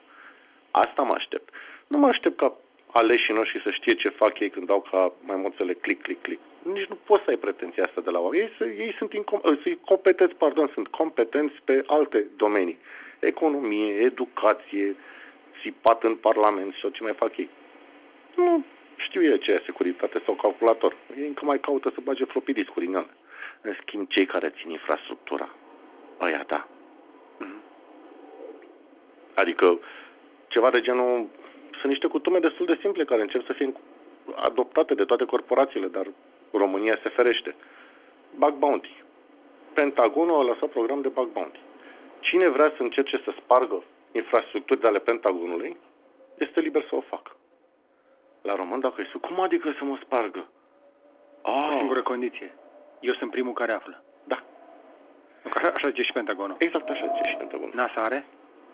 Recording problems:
phone-call audio; nothing above 3.5 kHz
wind in the background; faint; throughout; 20 dB below the speech

